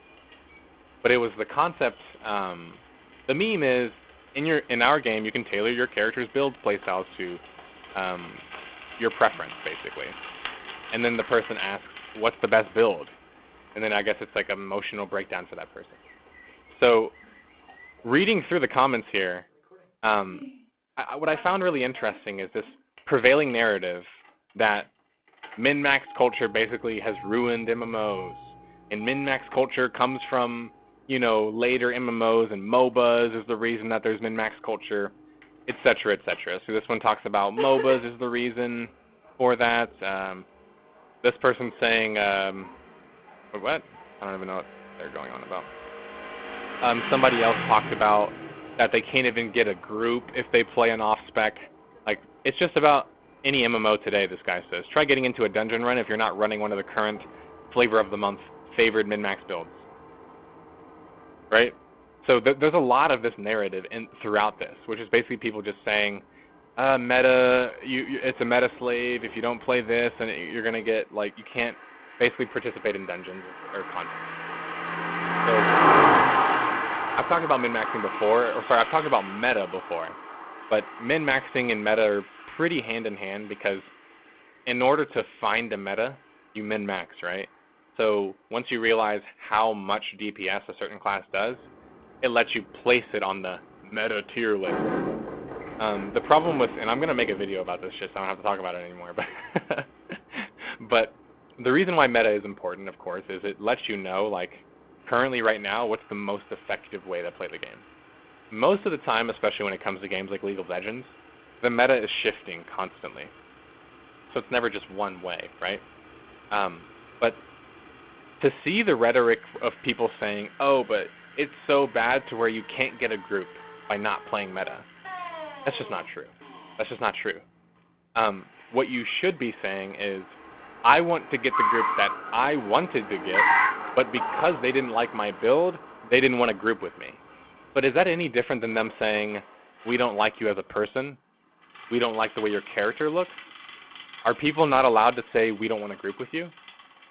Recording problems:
phone-call audio
traffic noise; loud; throughout; 4 dB below the speech

